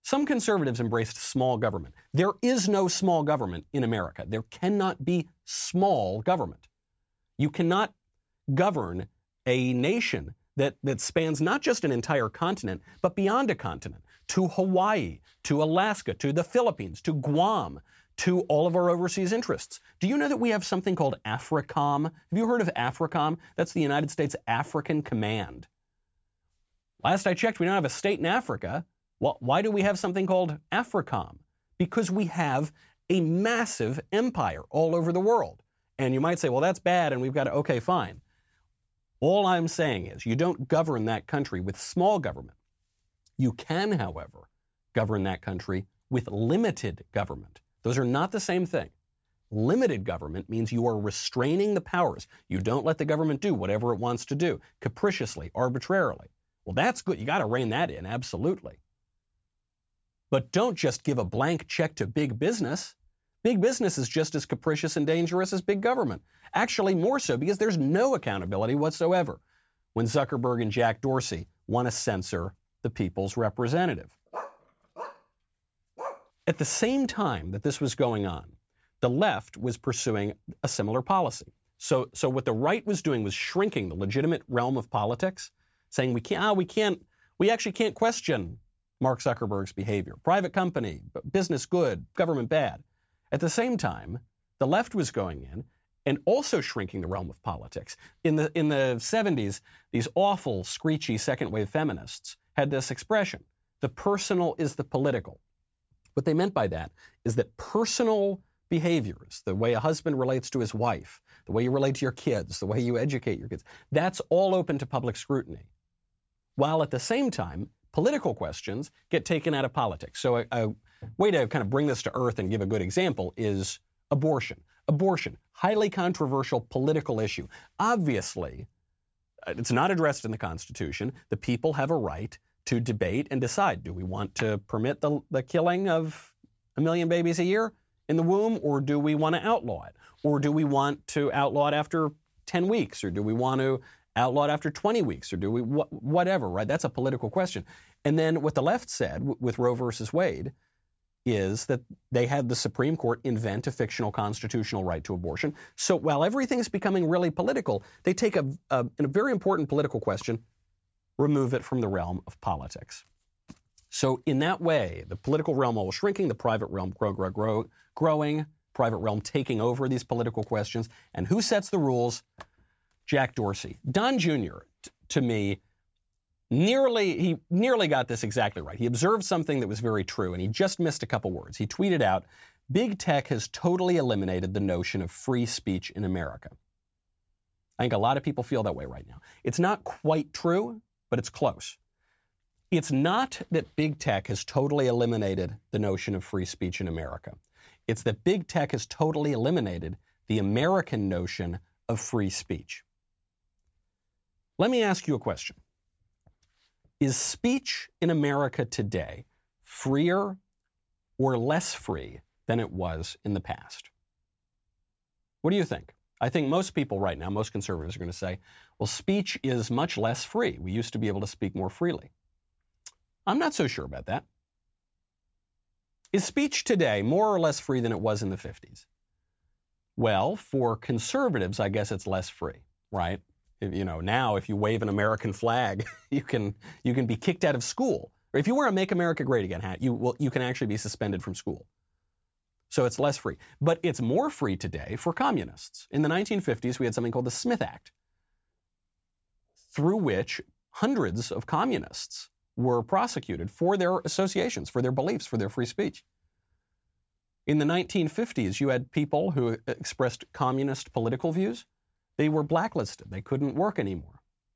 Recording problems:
high frequencies cut off; noticeable; nothing above 8 kHz
dog barking; faint; from 1:14 to 1:16; peak 10 dB below the speech

